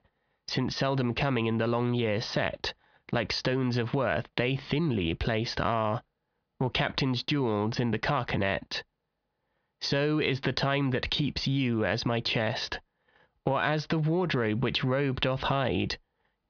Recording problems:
squashed, flat; heavily
high frequencies cut off; noticeable; nothing above 5.5 kHz

